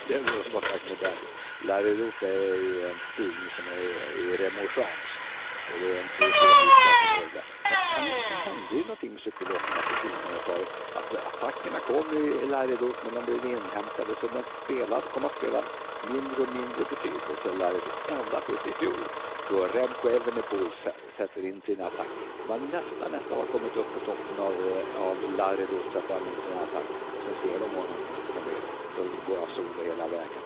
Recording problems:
phone-call audio
traffic noise; very loud; throughout; 3 dB above the speech

